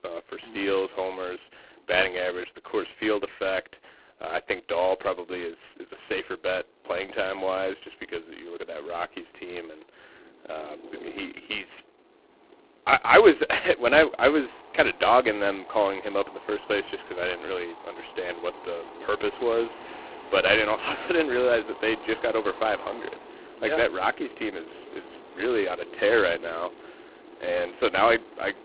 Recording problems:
phone-call audio; poor line; nothing above 4 kHz
wind in the background; noticeable; throughout; 20 dB below the speech

